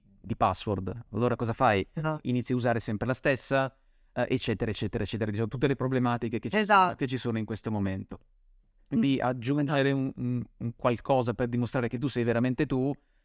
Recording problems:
high frequencies cut off; severe; nothing above 4 kHz

